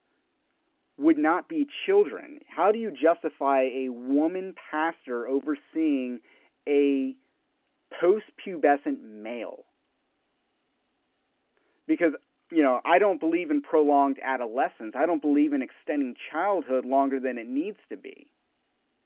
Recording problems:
phone-call audio

